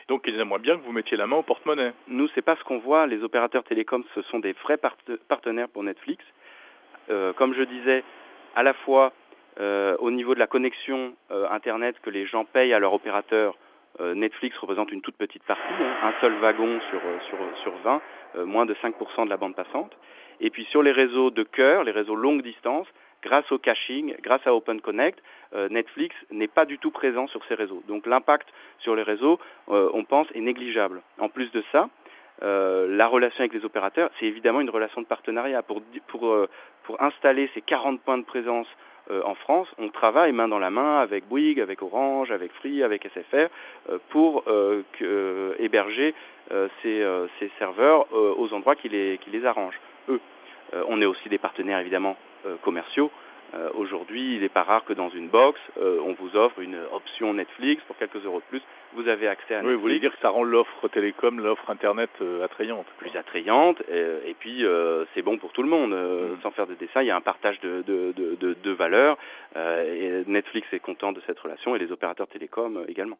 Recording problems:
phone-call audio; nothing above 3.5 kHz
rain or running water; noticeable; throughout; 20 dB below the speech

